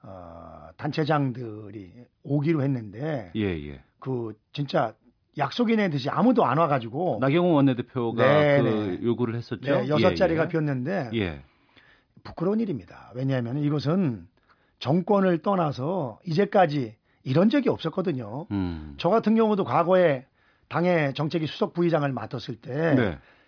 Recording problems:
high frequencies cut off; noticeable; nothing above 5.5 kHz

